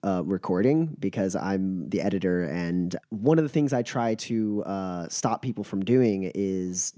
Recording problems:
high frequencies cut off; noticeable; nothing above 8 kHz

